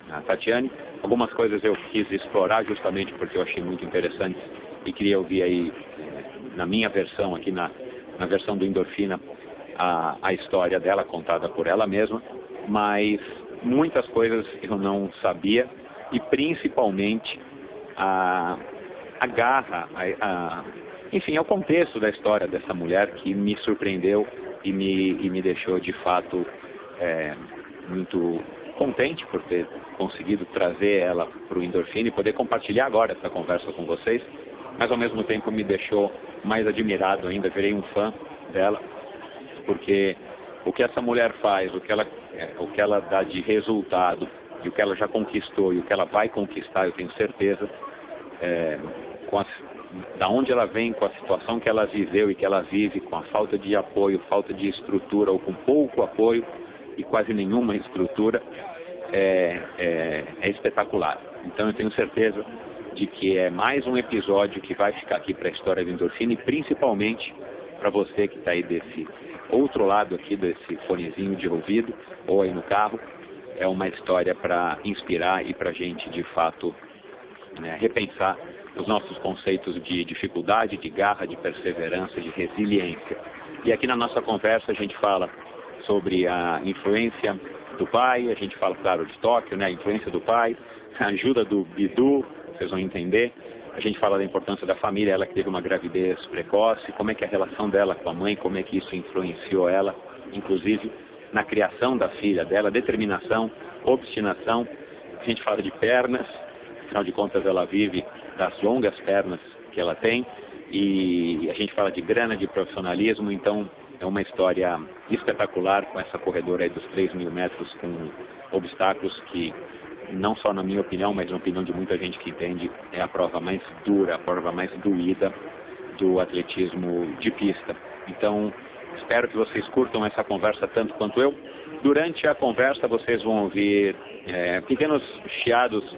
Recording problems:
phone-call audio; poor line
chatter from many people; noticeable; throughout; 15 dB below the speech

